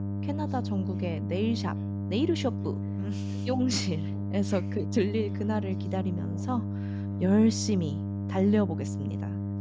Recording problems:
high frequencies cut off; noticeable; nothing above 8 kHz
electrical hum; loud; throughout; 50 Hz, 8 dB below the speech
voice in the background; faint; throughout; 30 dB below the speech

